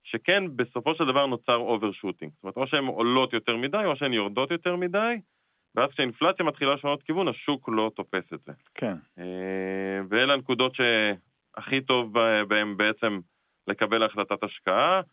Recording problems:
phone-call audio; nothing above 3.5 kHz

